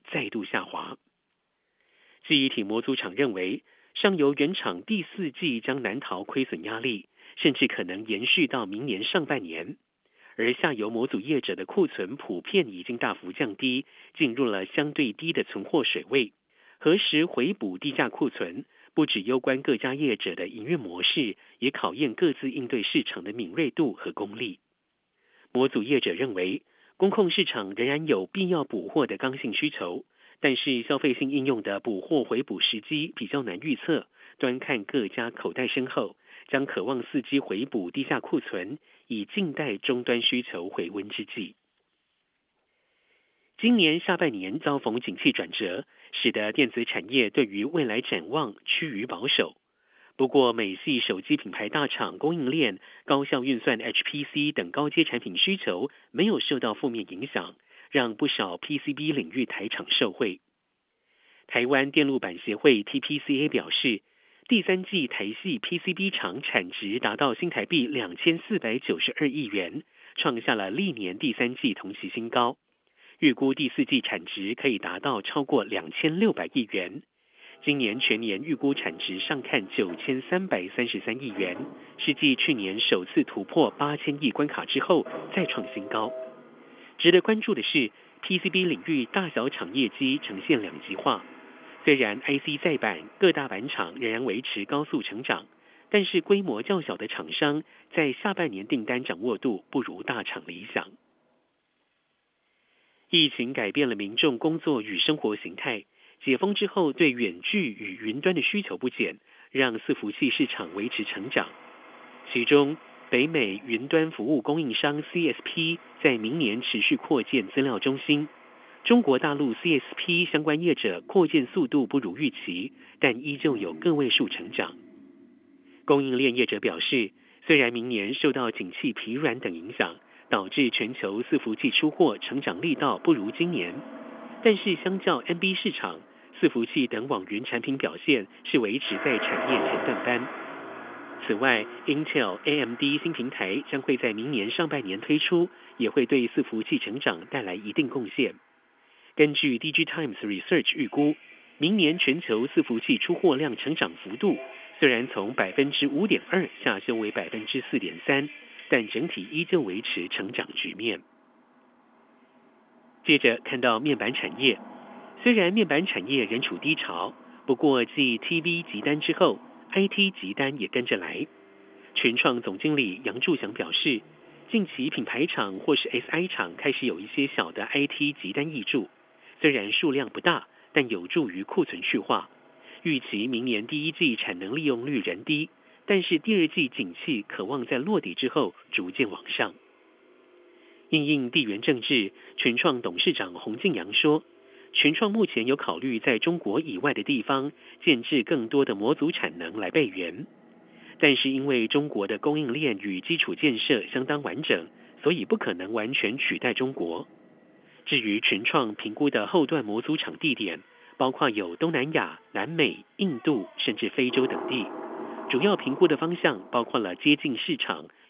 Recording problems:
phone-call audio; nothing above 3.5 kHz
traffic noise; noticeable; from 1:18 on; 20 dB below the speech

